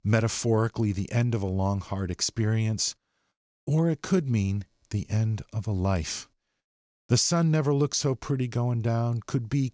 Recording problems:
high frequencies cut off; noticeable; nothing above 8 kHz

